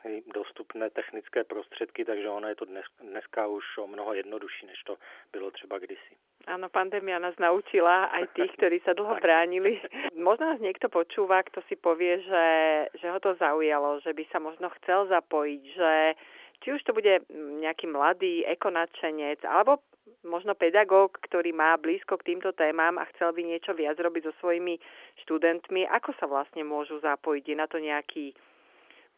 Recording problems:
phone-call audio

